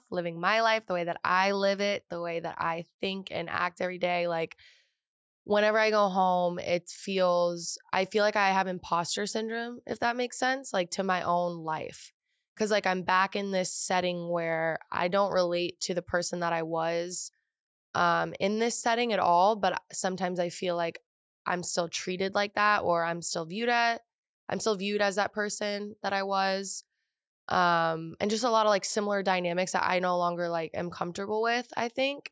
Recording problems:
high frequencies cut off; noticeable; nothing above 8 kHz

